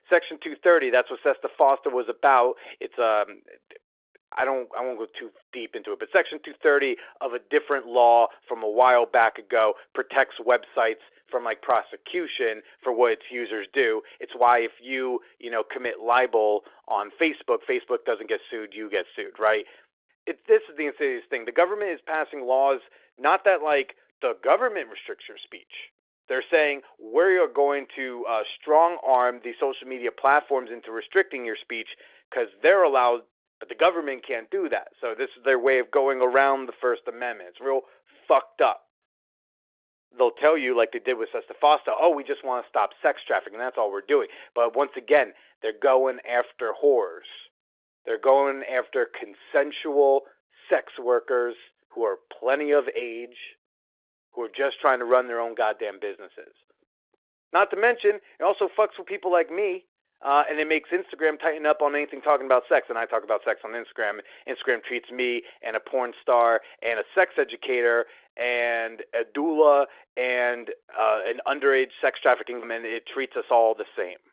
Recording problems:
phone-call audio; nothing above 3.5 kHz

